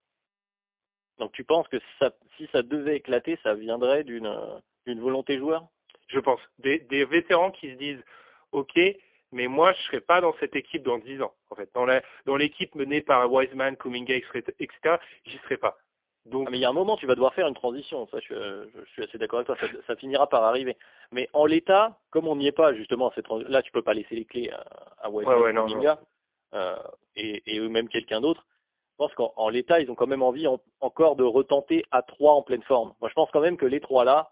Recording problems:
phone-call audio; poor line; nothing above 3.5 kHz

